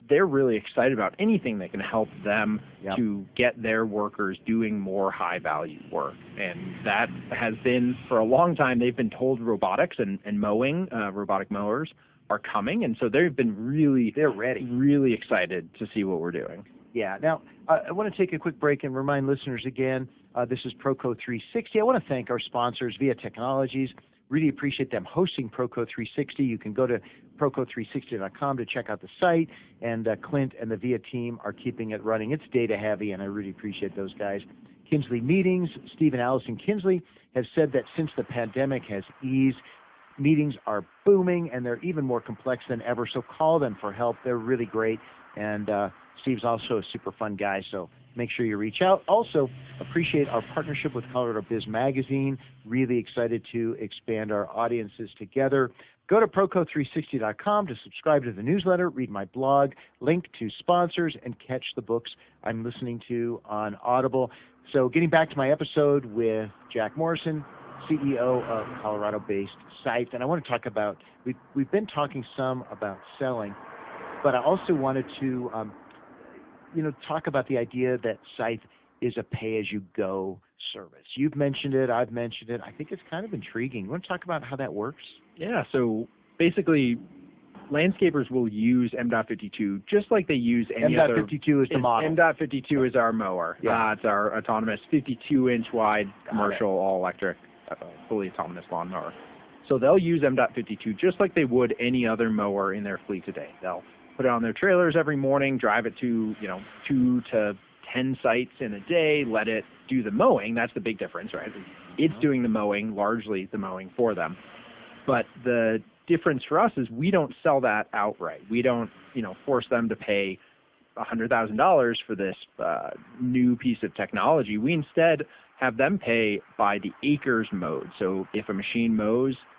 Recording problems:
phone-call audio
traffic noise; faint; throughout; 25 dB below the speech

